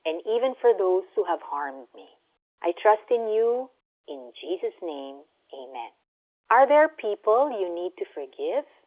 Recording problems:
phone-call audio; nothing above 3.5 kHz

